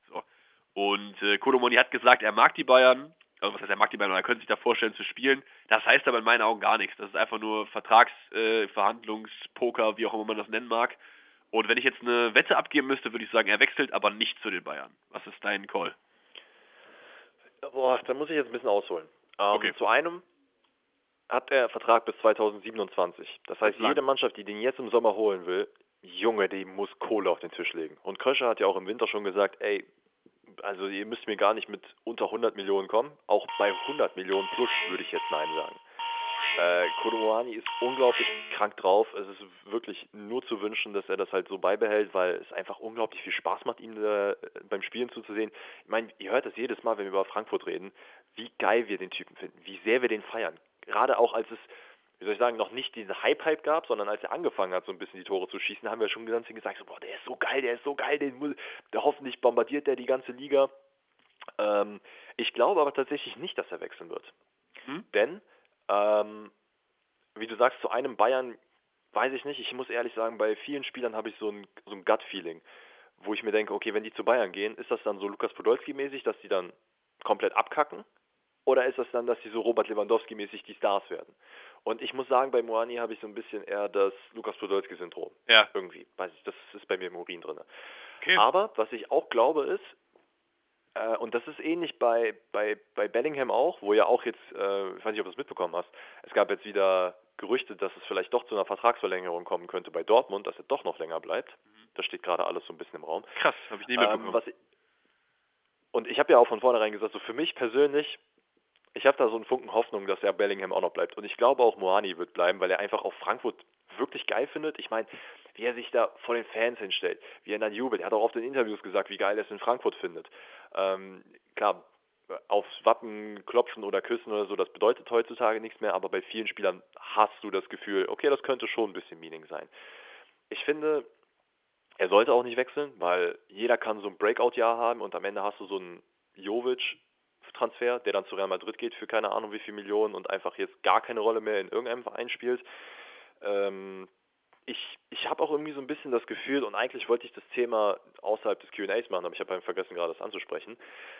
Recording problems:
phone-call audio; nothing above 3.5 kHz
alarm; loud; from 33 to 39 s; peak level with the speech

